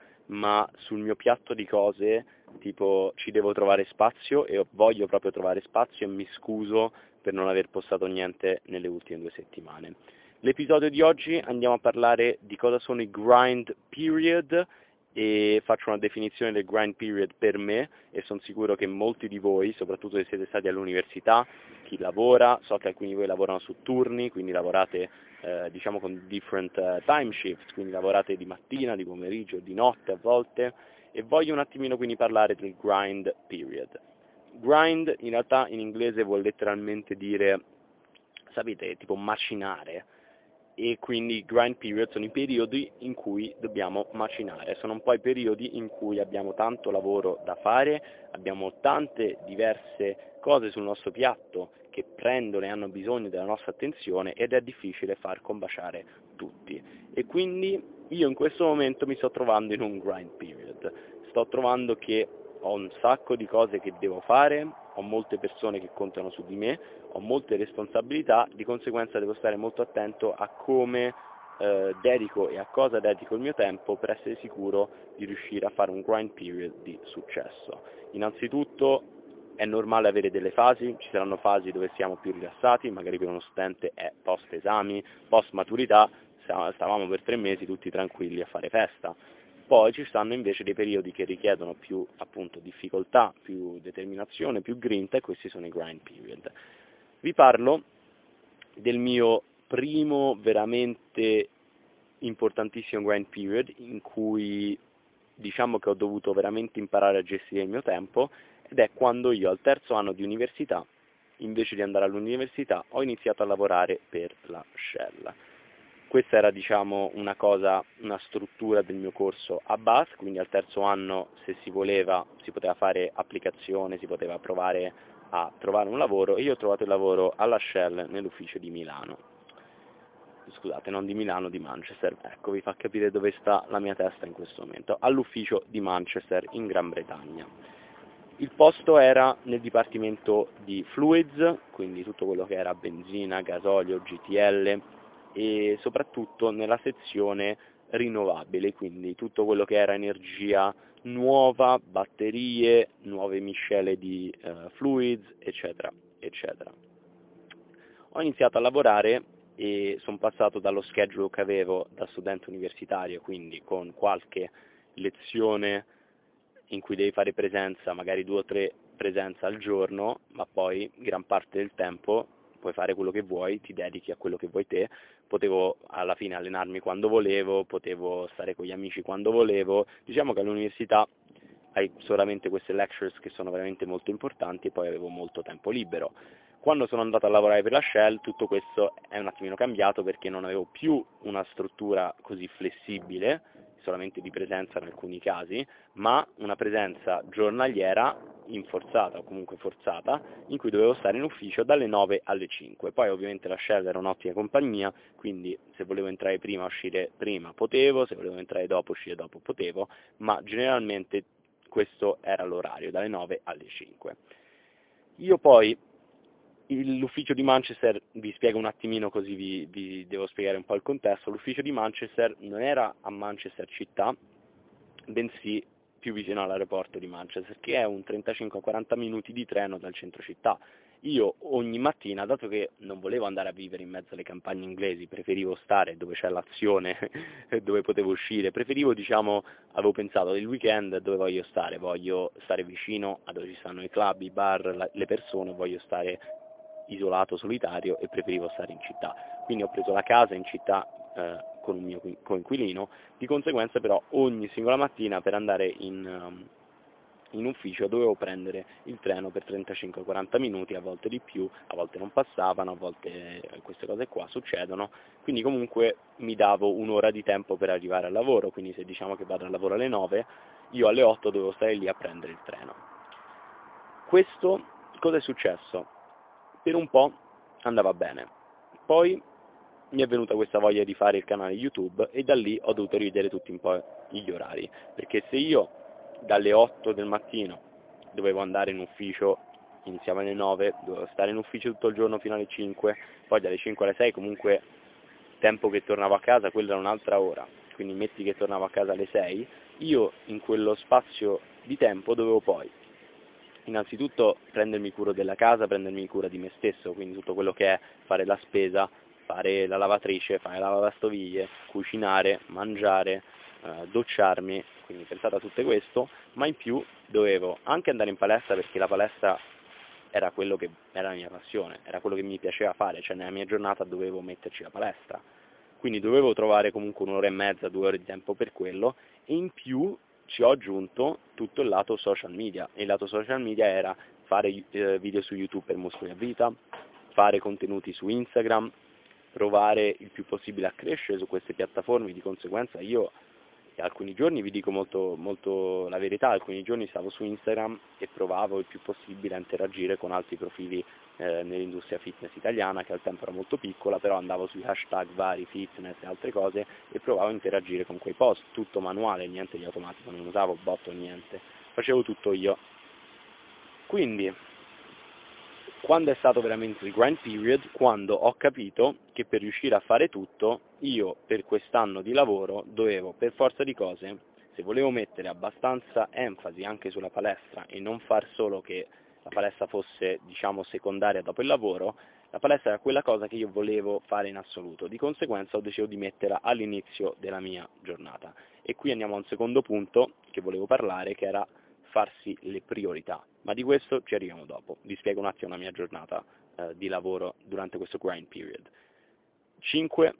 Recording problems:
phone-call audio; poor line; nothing above 3.5 kHz
wind in the background; faint; throughout; 25 dB below the speech

